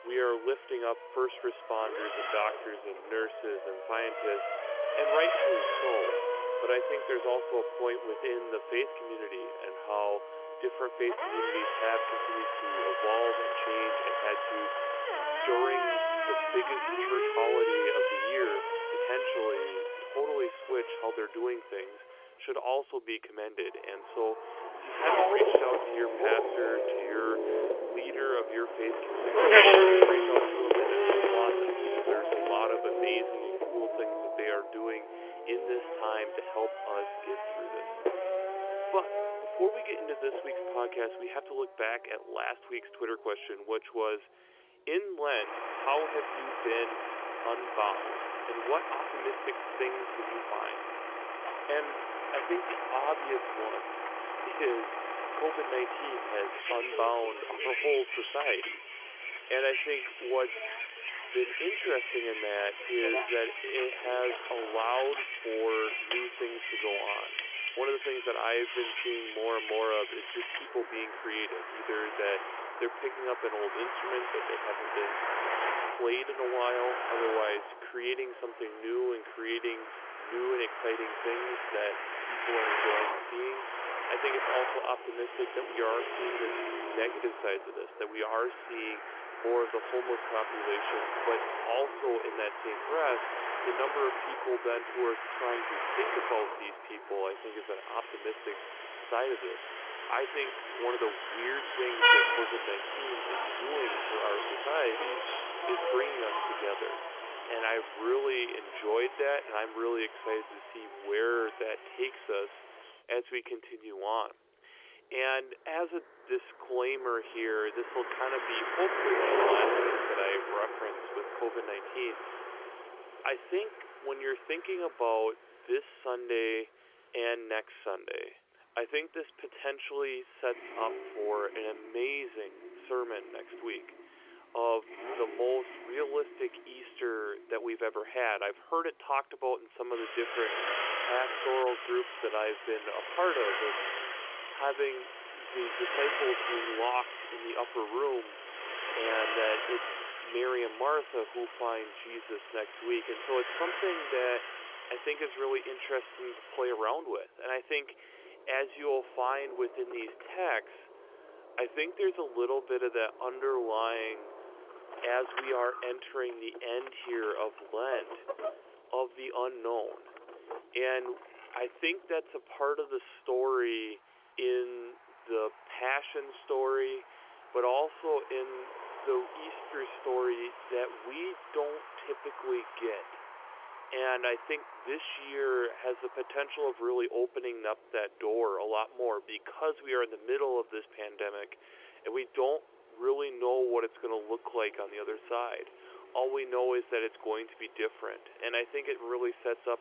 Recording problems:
phone-call audio; nothing above 3.5 kHz
traffic noise; very loud; throughout; 2 dB above the speech

